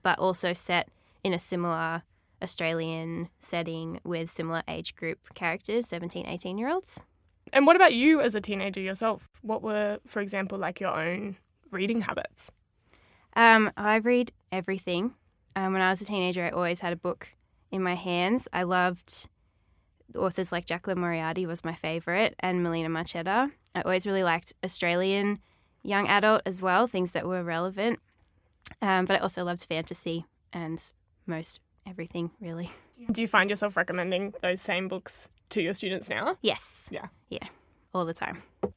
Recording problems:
high frequencies cut off; severe; nothing above 4 kHz

